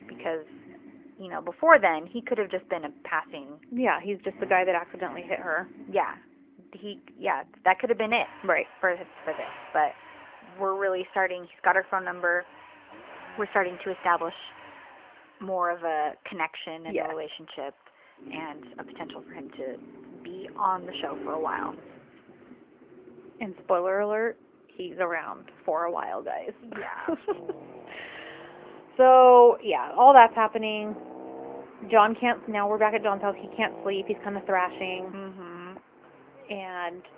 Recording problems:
phone-call audio; nothing above 3 kHz
traffic noise; faint; throughout; 20 dB below the speech

